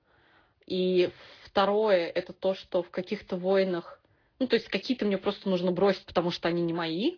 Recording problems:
garbled, watery; slightly; nothing above 5 kHz
high frequencies cut off; slight

